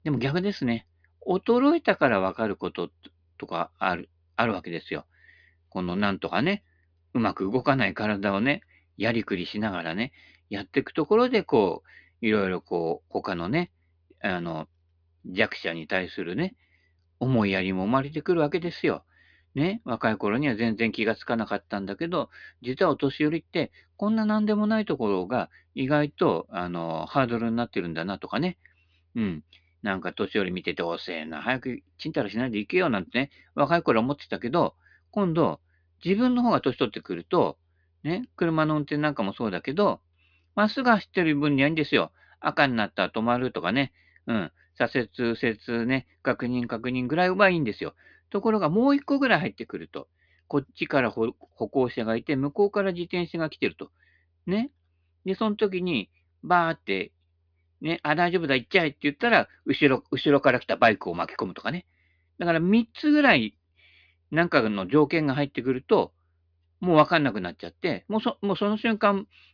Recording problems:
high frequencies cut off; noticeable; nothing above 5.5 kHz

